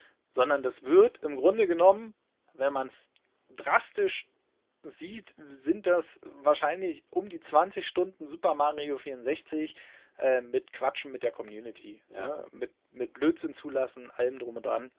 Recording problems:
phone-call audio; nothing above 3.5 kHz

